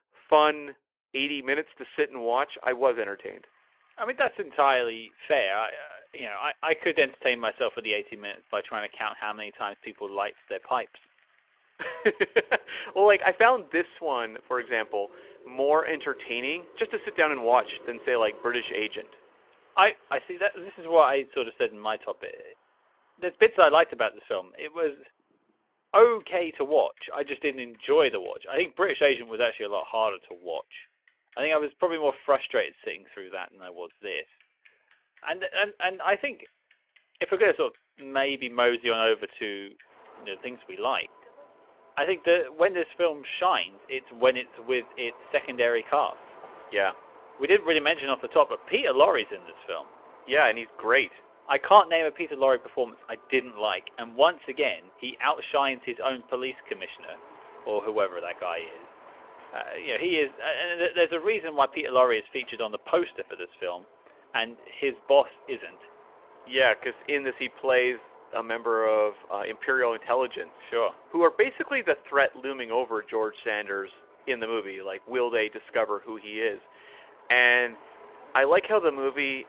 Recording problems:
phone-call audio; nothing above 3.5 kHz
traffic noise; faint; throughout; 25 dB below the speech

